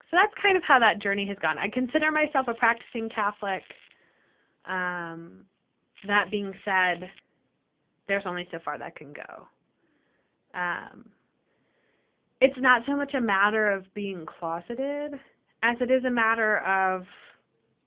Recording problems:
phone-call audio; poor line; nothing above 3 kHz
crackling; faint; from 2.5 to 4 s and from 6 to 7 s; 30 dB below the speech

